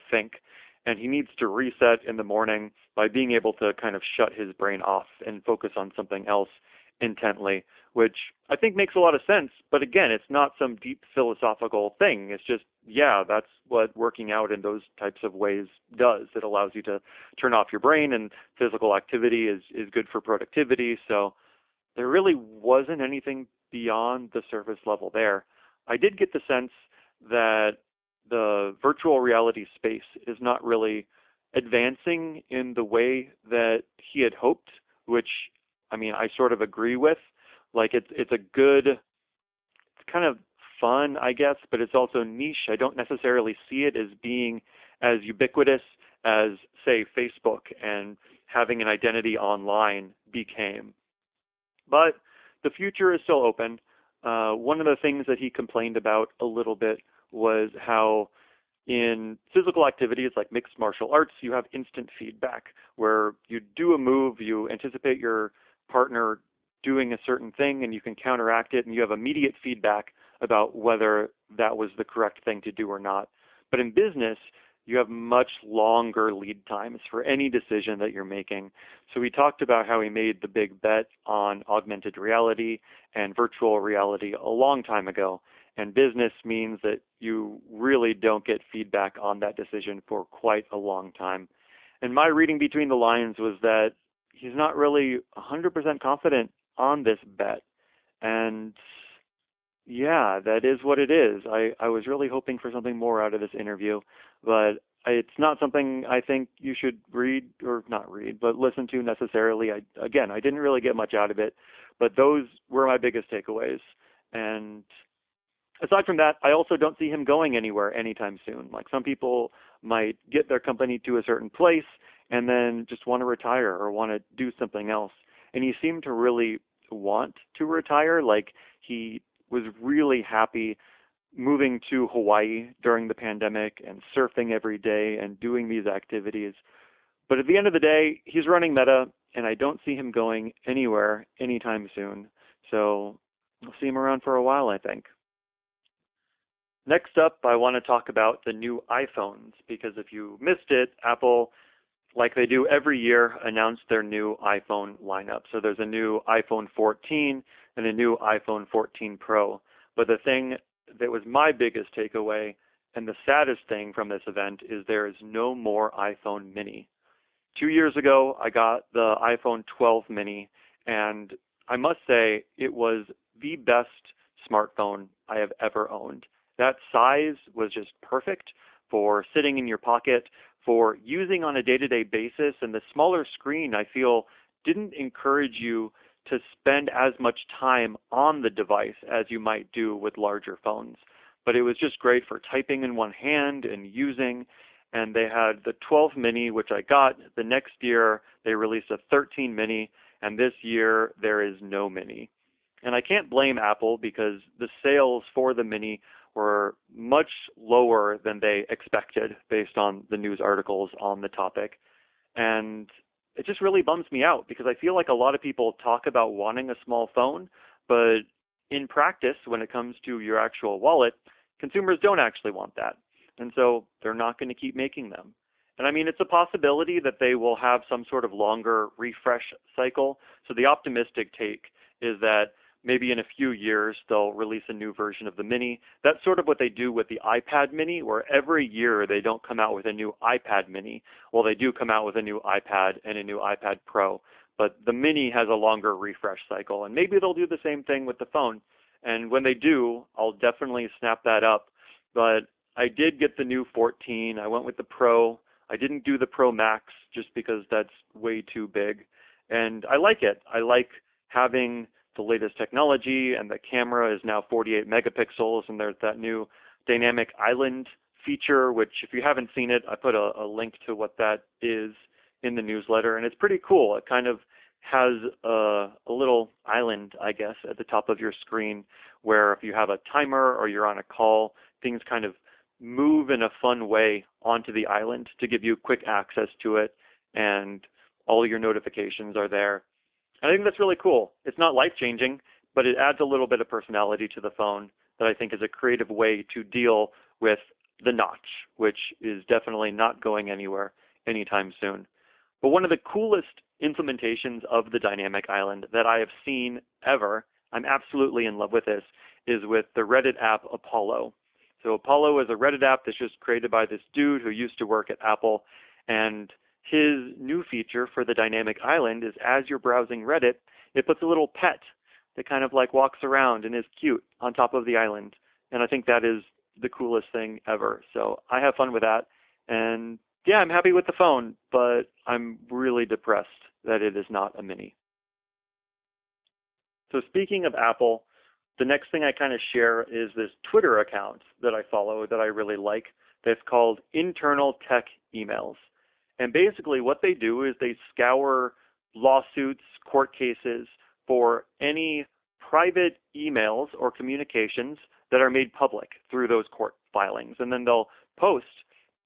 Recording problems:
phone-call audio; nothing above 3 kHz

